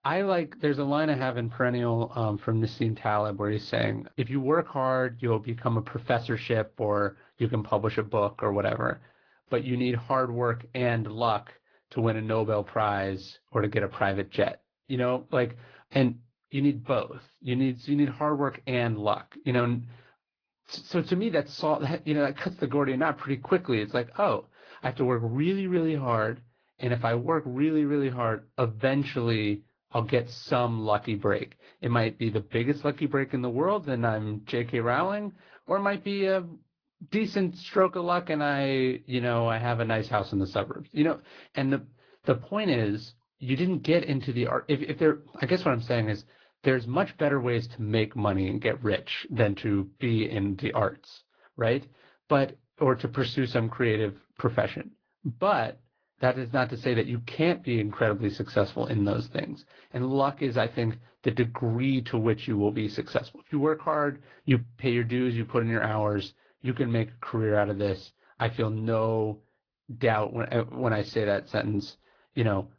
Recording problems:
high frequencies cut off; noticeable; nothing above 5.5 kHz
garbled, watery; slightly

